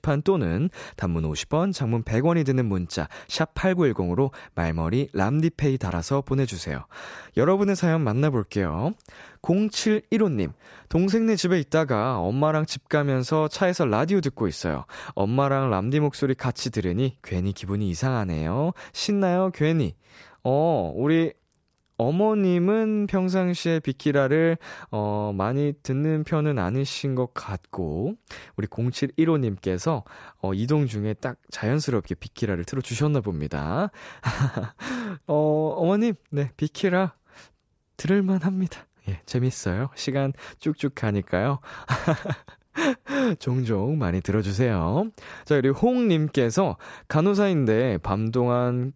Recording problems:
high frequencies cut off; noticeable; nothing above 8 kHz

